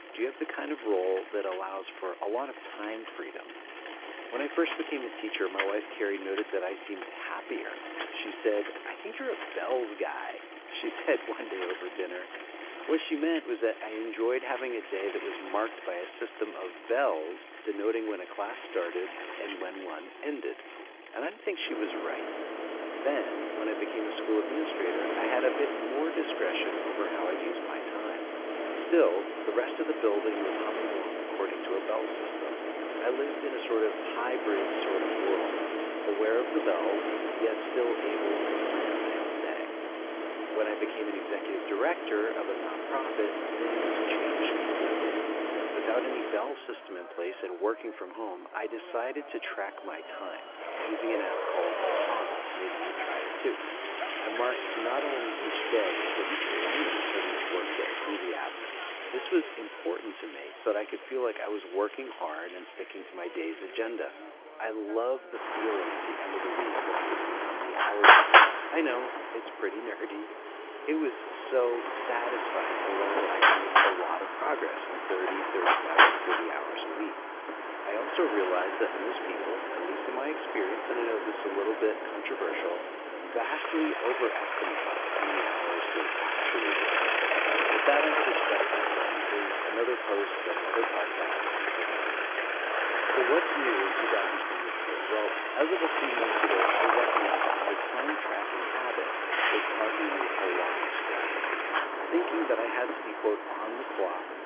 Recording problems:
phone-call audio; nothing above 3.5 kHz
traffic noise; very loud; throughout; 4 dB above the speech

